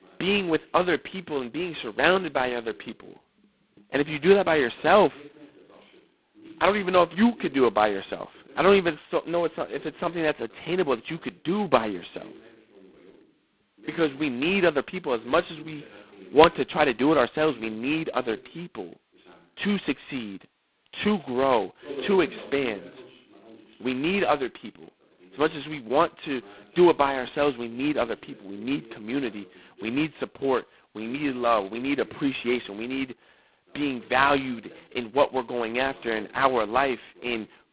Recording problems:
phone-call audio; poor line; nothing above 4 kHz
voice in the background; faint; throughout; 25 dB below the speech

